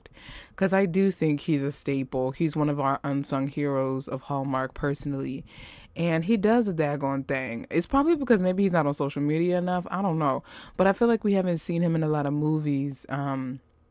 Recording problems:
high frequencies cut off; severe; nothing above 4 kHz

